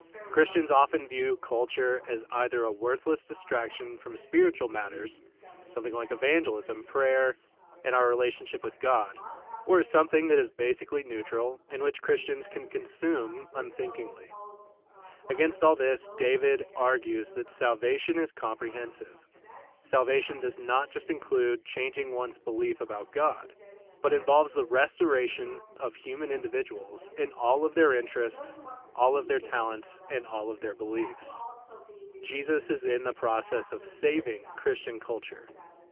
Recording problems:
phone-call audio; poor line; nothing above 3 kHz
background chatter; faint; throughout; 3 voices, 20 dB below the speech
household noises; very faint; throughout; 40 dB below the speech

